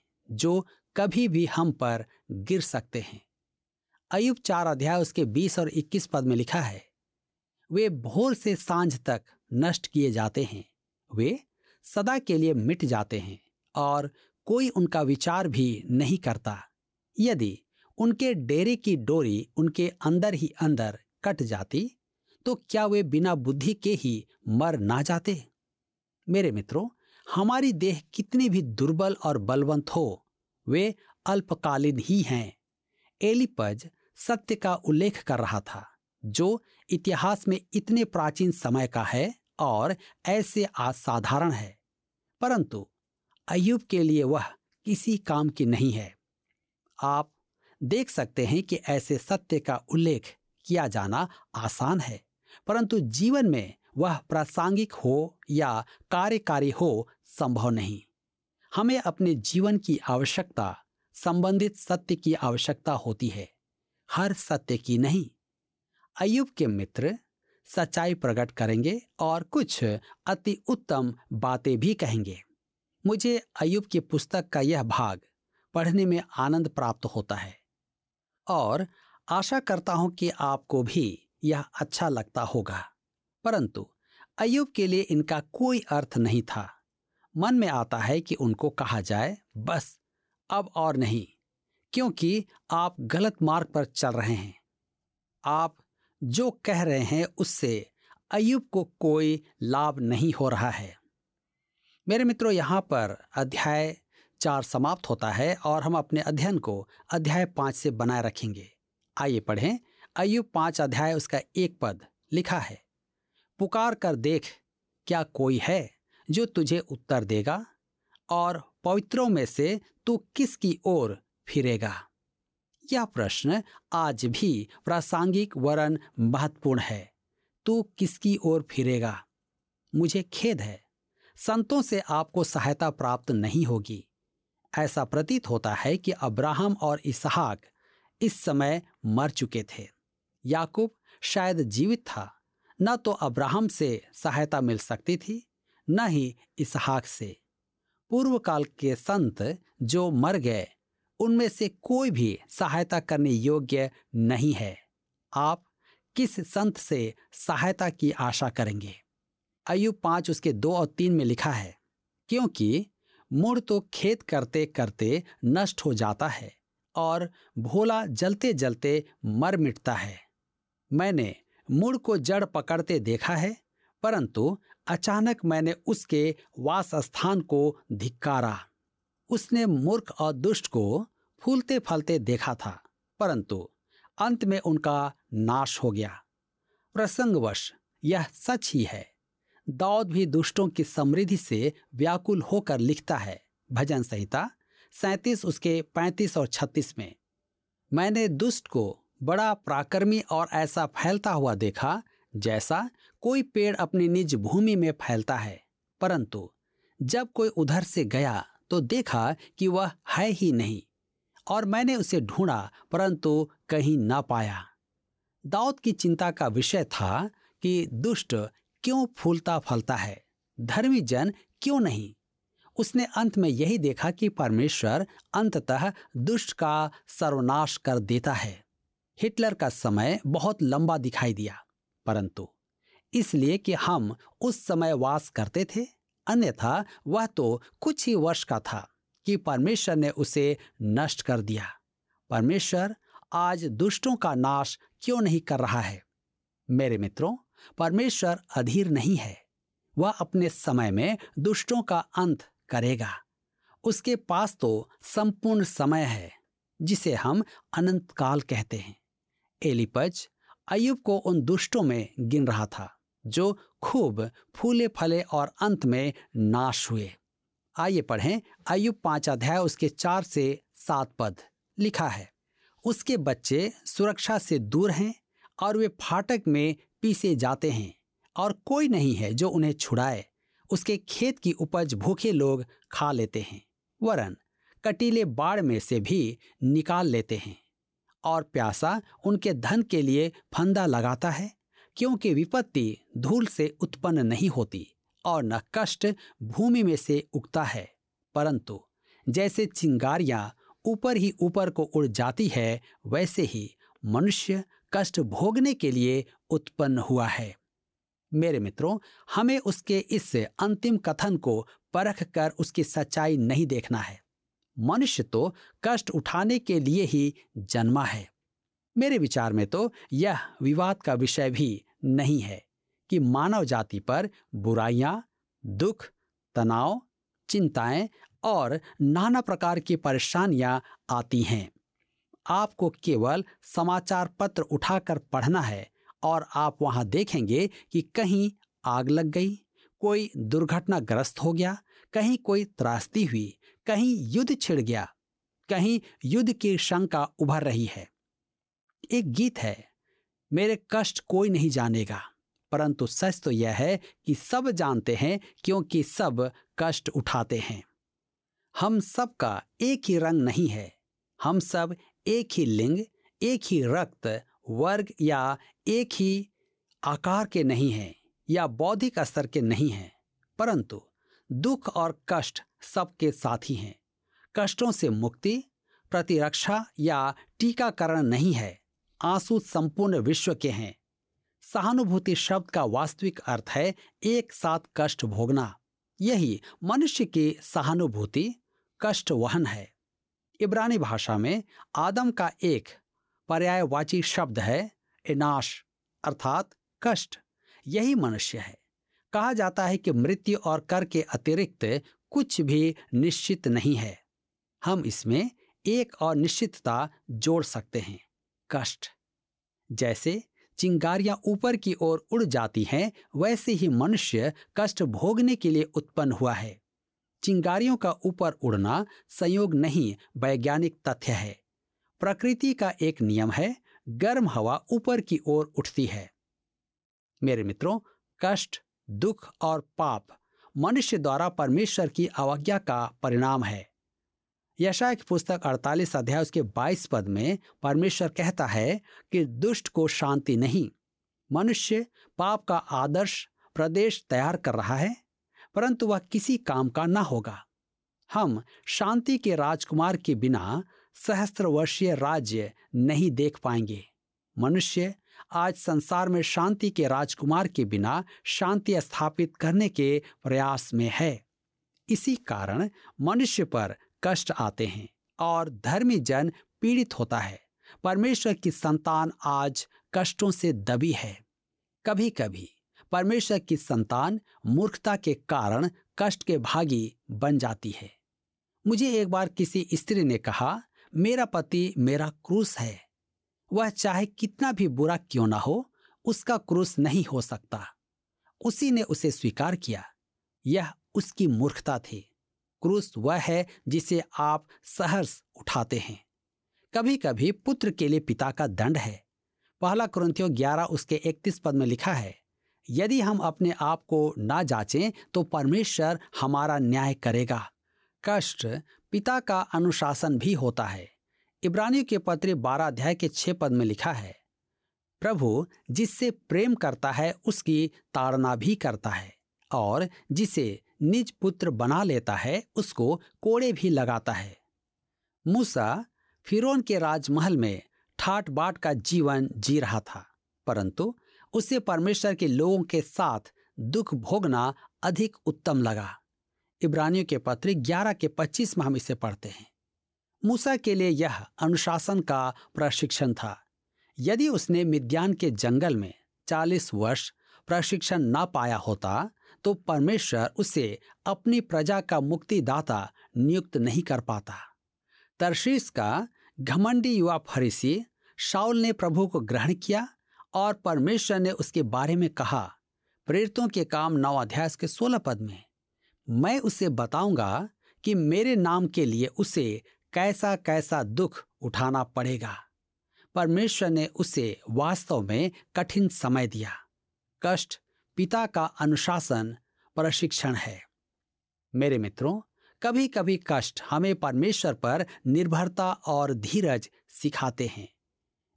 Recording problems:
high frequencies cut off; noticeable; nothing above 8 kHz

